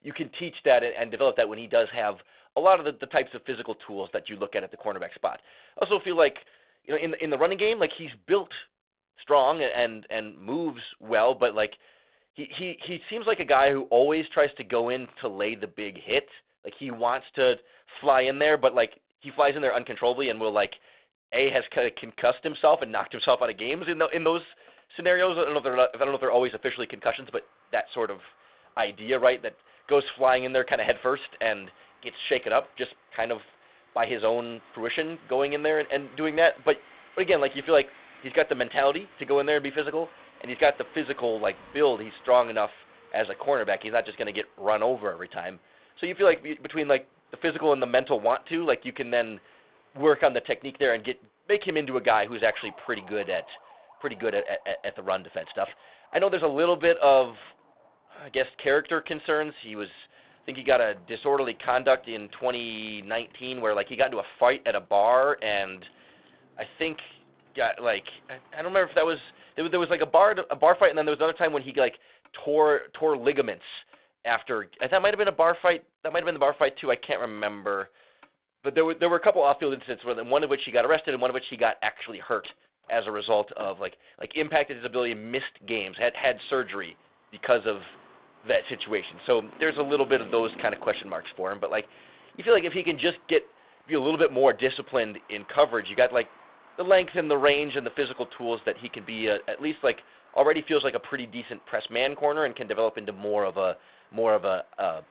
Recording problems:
phone-call audio; nothing above 3.5 kHz
traffic noise; faint; throughout; 30 dB below the speech

